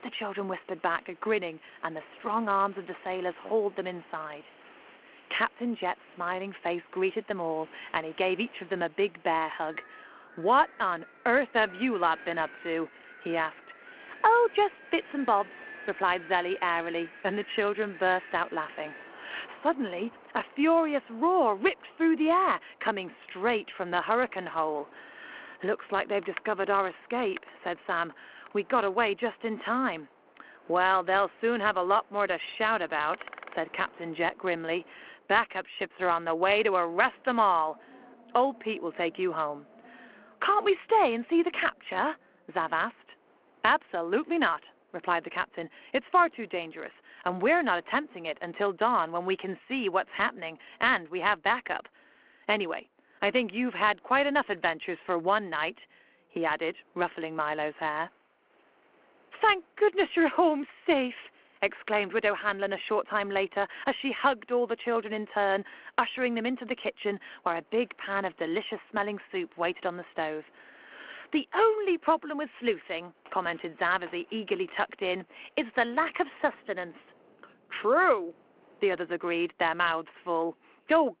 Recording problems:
phone-call audio
wind in the background; faint; throughout; 20 dB below the speech

